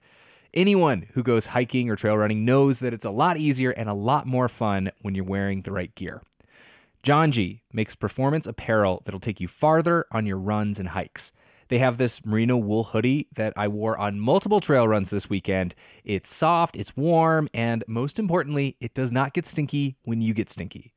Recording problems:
high frequencies cut off; severe; nothing above 4 kHz

